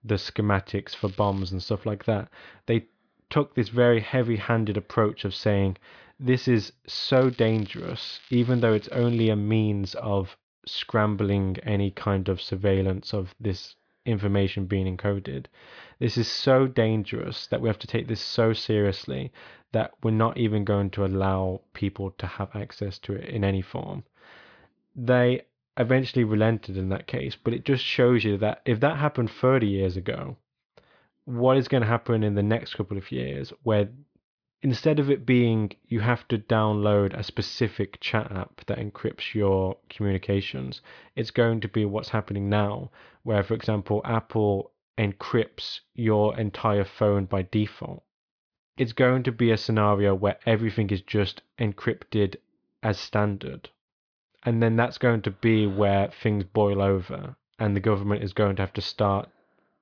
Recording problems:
high frequencies cut off; noticeable; nothing above 5.5 kHz
crackling; faint; at 1 s and from 7 to 9.5 s; 25 dB below the speech

